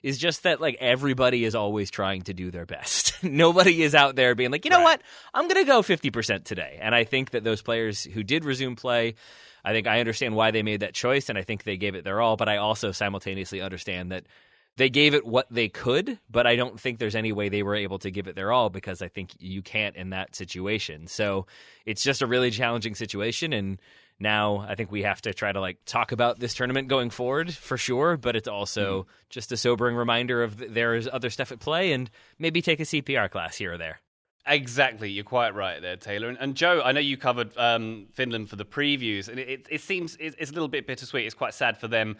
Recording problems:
high frequencies cut off; noticeable; nothing above 8 kHz

